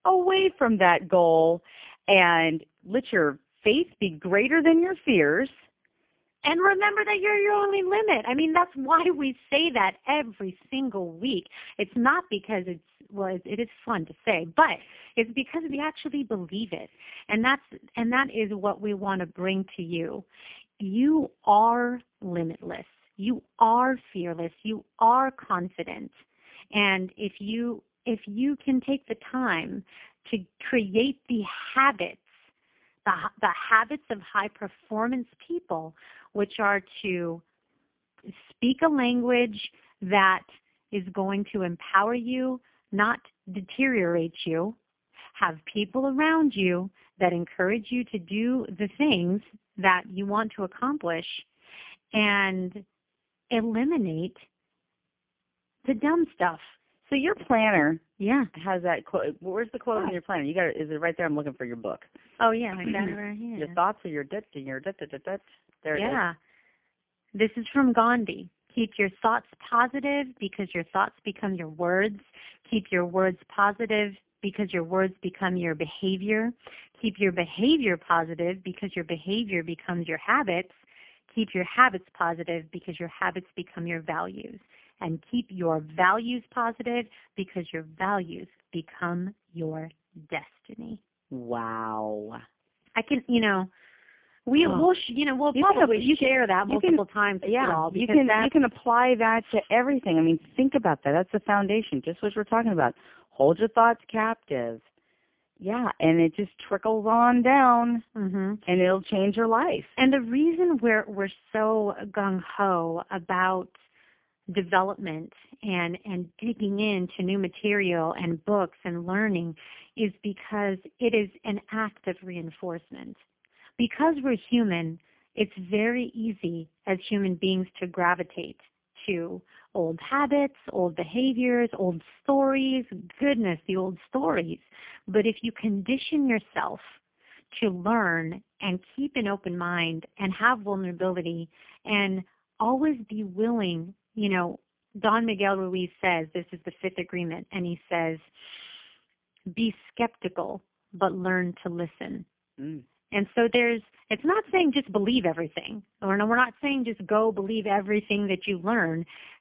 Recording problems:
phone-call audio; poor line; nothing above 3.5 kHz

